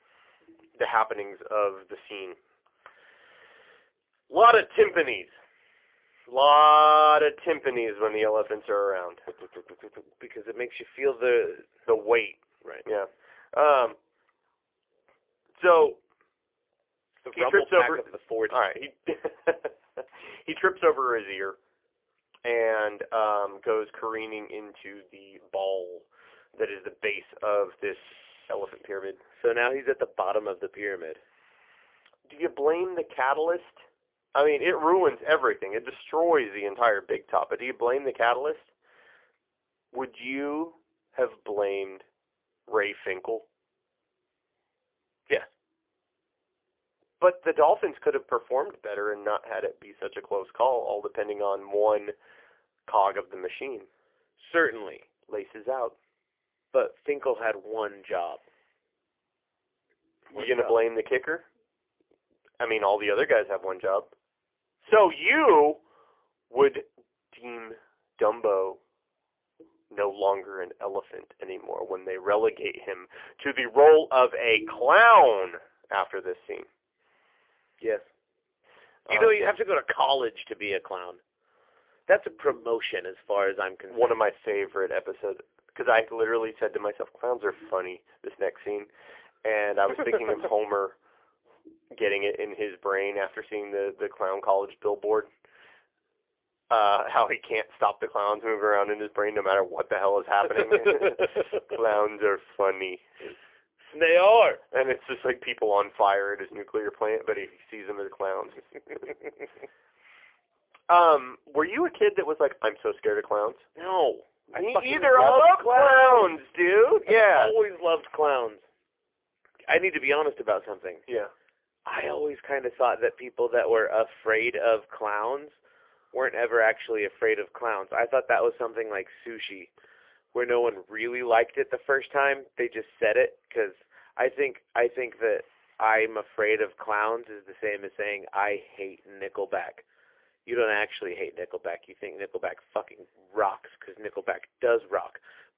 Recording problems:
phone-call audio; poor line; nothing above 3.5 kHz

